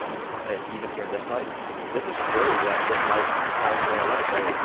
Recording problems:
phone-call audio; poor line
traffic noise; very loud; throughout; 4 dB above the speech

